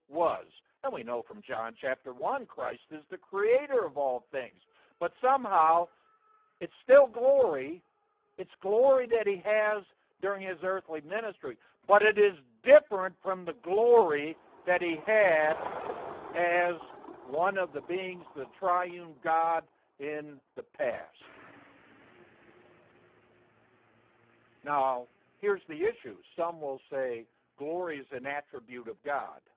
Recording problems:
phone-call audio; poor line
traffic noise; noticeable; throughout; 15 dB below the speech

